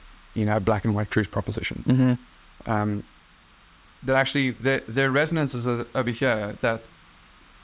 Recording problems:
high frequencies cut off; severe; nothing above 4 kHz
hiss; faint; throughout; 30 dB below the speech

